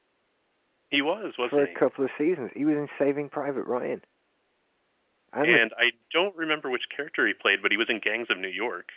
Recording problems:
phone-call audio; nothing above 3.5 kHz

